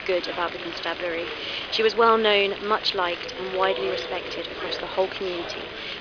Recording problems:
thin; very; fading below 350 Hz
high frequencies cut off; noticeable; nothing above 5.5 kHz
murmuring crowd; loud; throughout; 9 dB below the speech
animal sounds; noticeable; throughout; 15 dB below the speech
hiss; faint; throughout; 25 dB below the speech

